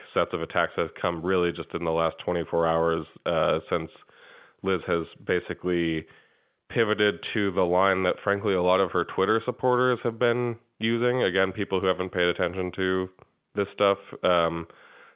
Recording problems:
phone-call audio; nothing above 3.5 kHz

